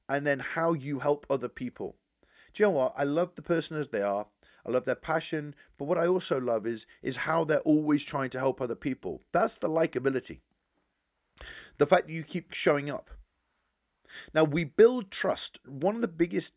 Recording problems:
high frequencies cut off; severe; nothing above 4 kHz

